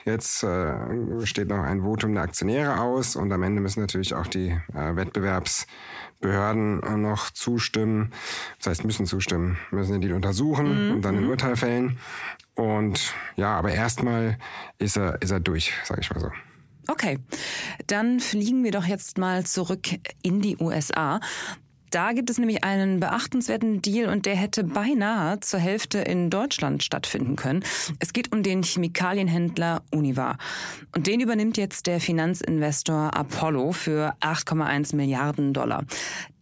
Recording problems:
squashed, flat; heavily
high frequencies cut off; noticeable; nothing above 8 kHz

